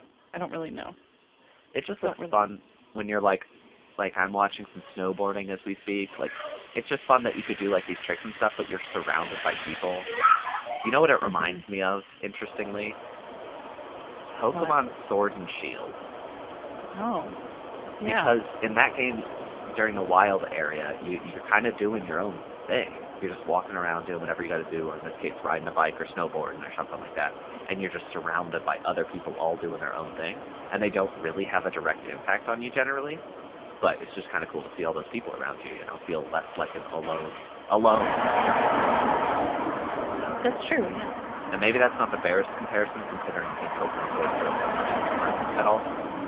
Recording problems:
phone-call audio; poor line
traffic noise; loud; throughout; 5 dB below the speech

